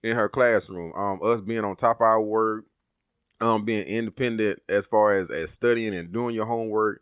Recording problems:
high frequencies cut off; severe; nothing above 4 kHz

